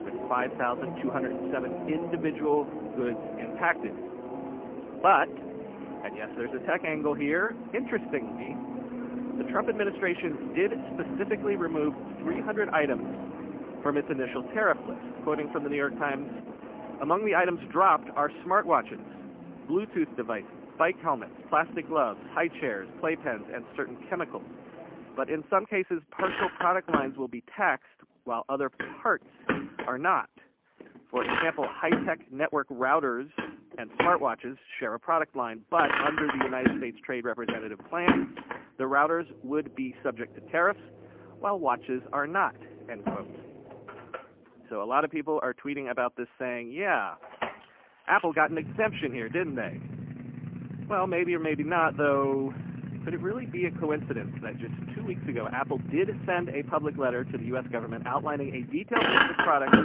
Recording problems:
phone-call audio; poor line
traffic noise; loud; throughout; 6 dB below the speech

